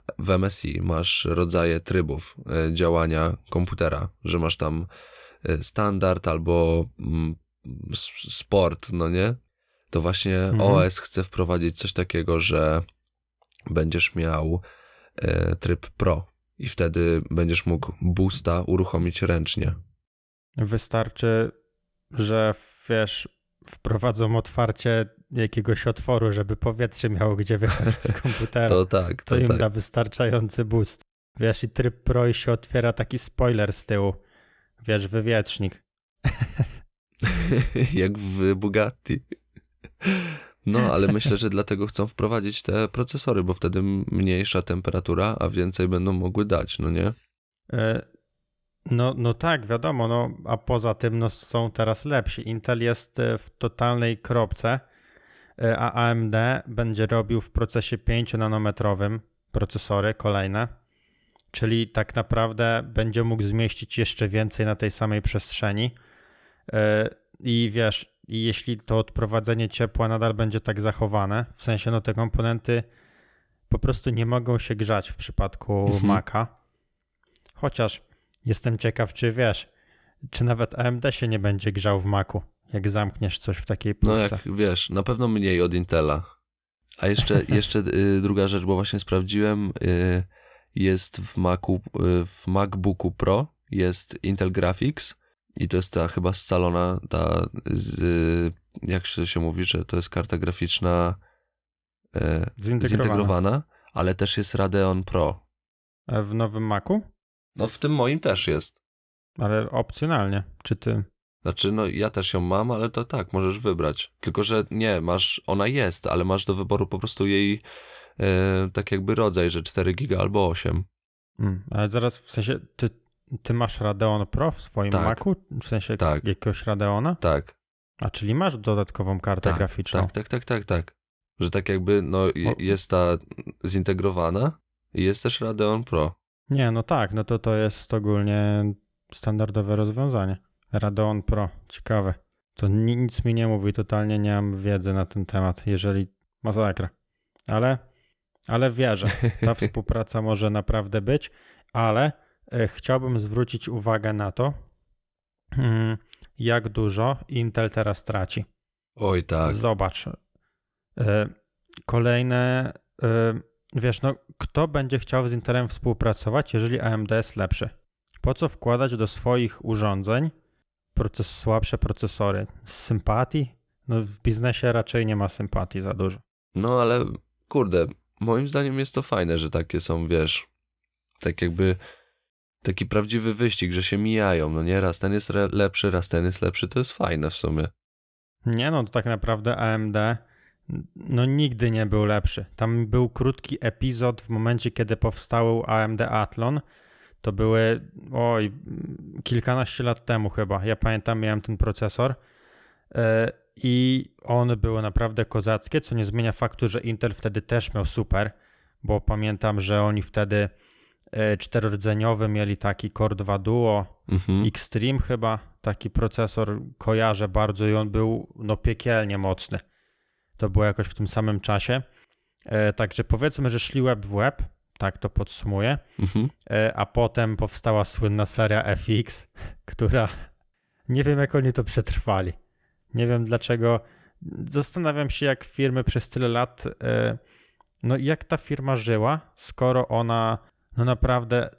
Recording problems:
high frequencies cut off; severe; nothing above 4 kHz

